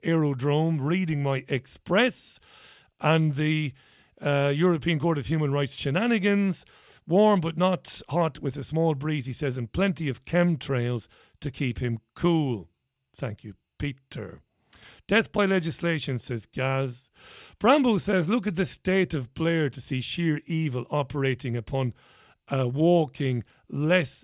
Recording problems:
high frequencies cut off; severe; nothing above 4 kHz

